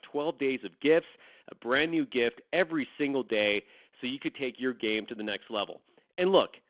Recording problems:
phone-call audio; nothing above 3.5 kHz

